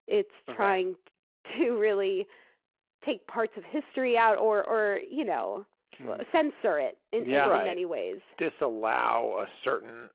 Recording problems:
phone-call audio

